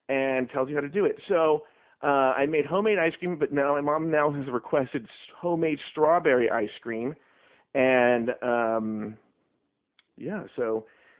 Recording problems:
phone-call audio

